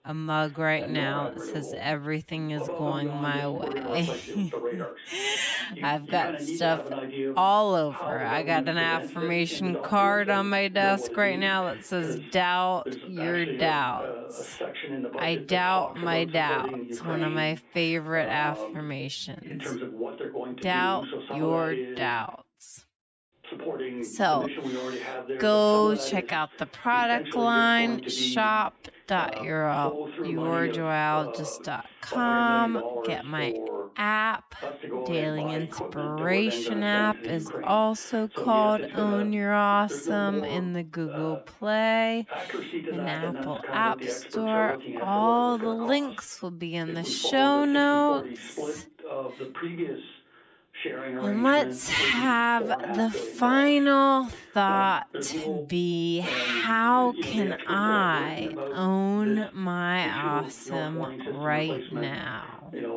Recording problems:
wrong speed, natural pitch; too slow; 0.5 times normal speed
high frequencies cut off; noticeable; nothing above 8 kHz
voice in the background; loud; throughout; 9 dB below the speech

